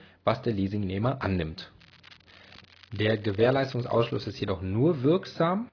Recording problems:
garbled, watery; badly
high frequencies cut off; noticeable; nothing above 5.5 kHz
crackling; faint; from 2 to 4.5 s; 25 dB below the speech

